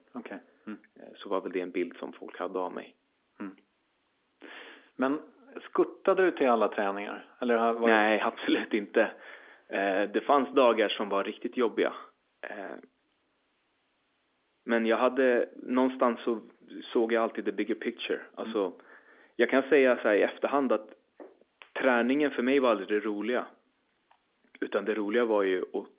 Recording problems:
phone-call audio; nothing above 3.5 kHz

